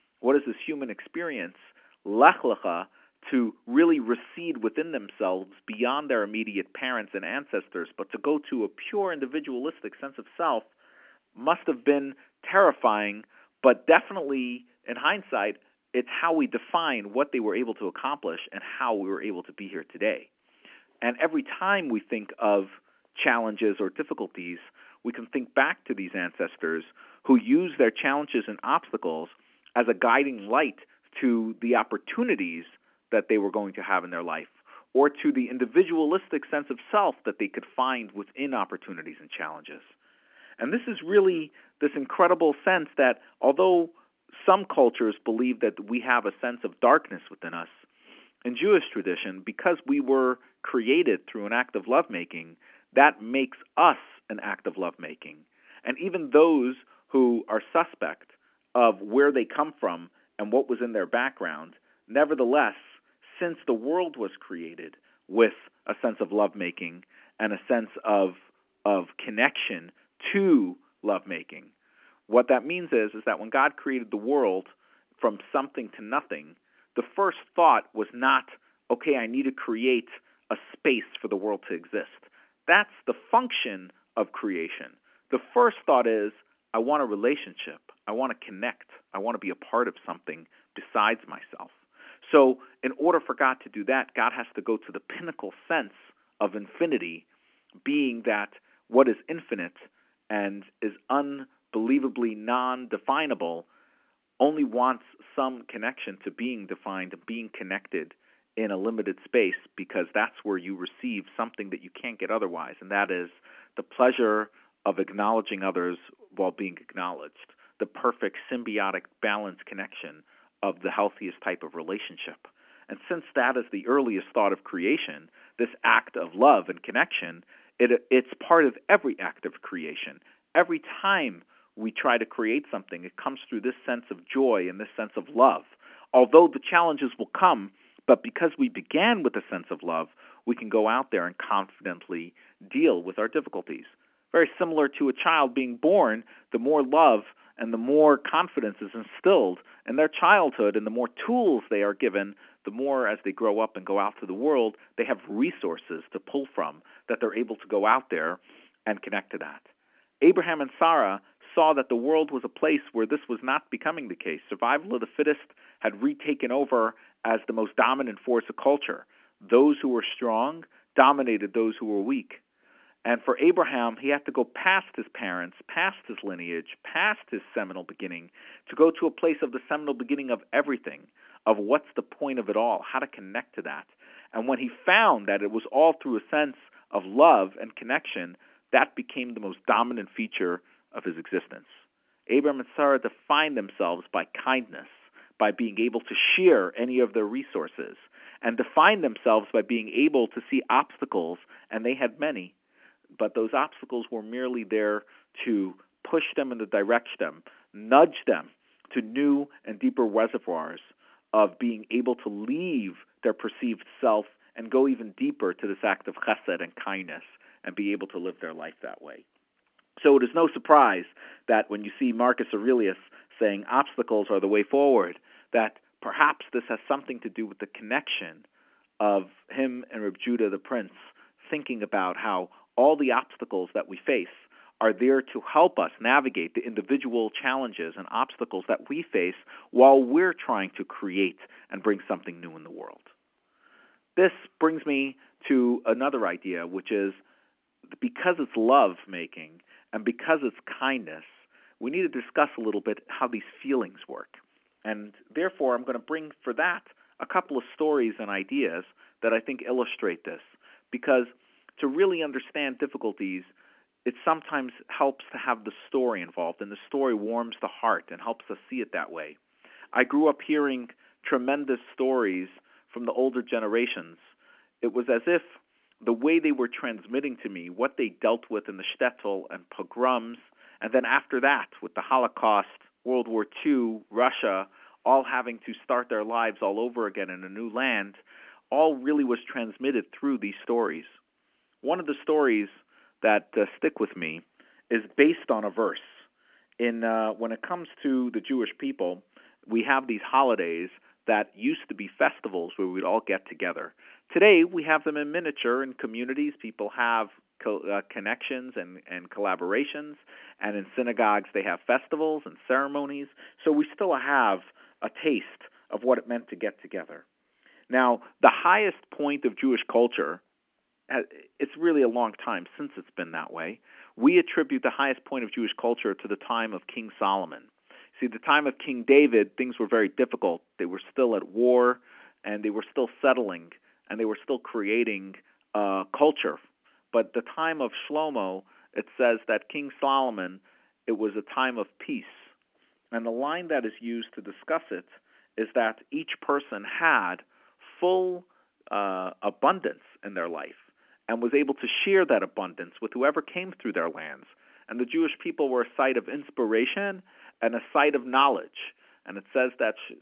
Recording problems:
phone-call audio

